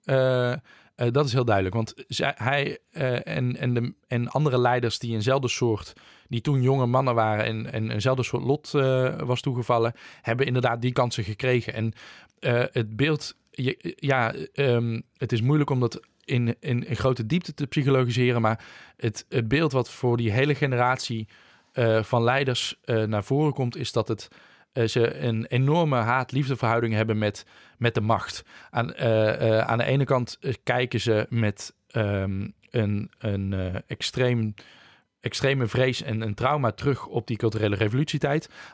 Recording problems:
high frequencies cut off; noticeable; nothing above 8 kHz

